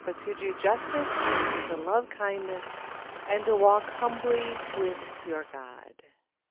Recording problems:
phone-call audio; poor line; nothing above 3 kHz
traffic noise; loud; until 5 s; 5 dB below the speech

